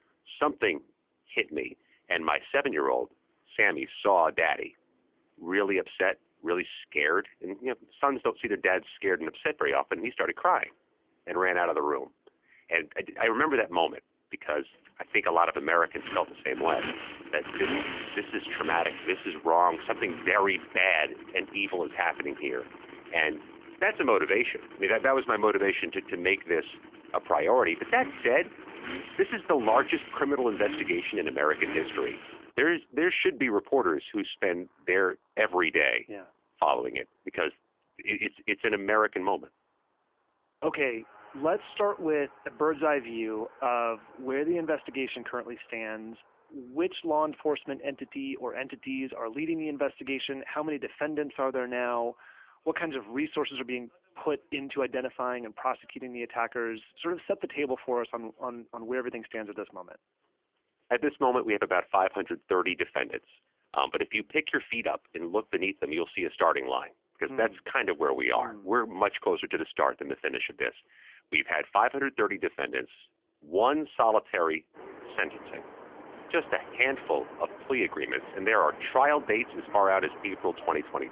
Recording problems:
phone-call audio; nothing above 3 kHz
traffic noise; noticeable; throughout; 15 dB below the speech

